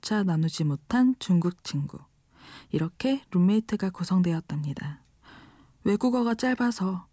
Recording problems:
high frequencies cut off; noticeable; nothing above 8 kHz

